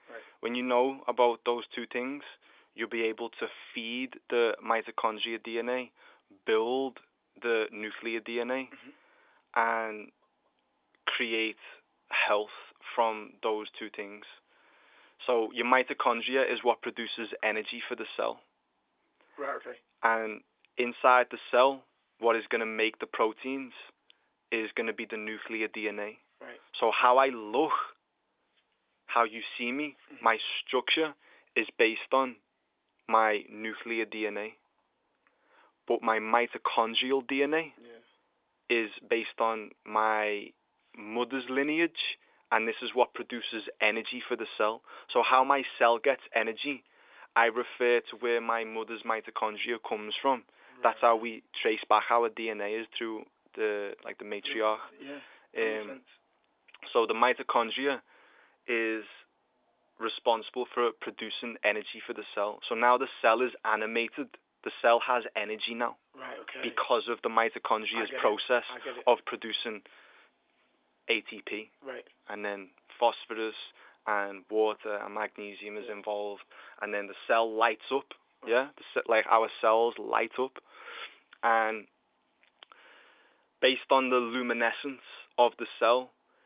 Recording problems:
phone-call audio

